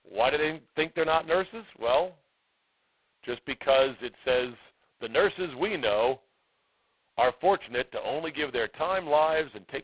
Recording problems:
phone-call audio; poor line; nothing above 4 kHz

